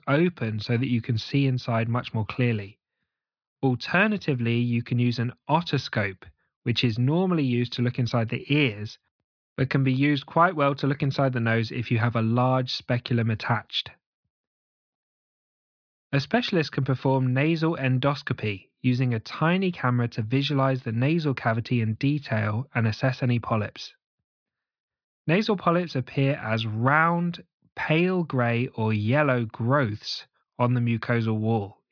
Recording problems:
high frequencies cut off; noticeable; nothing above 5.5 kHz

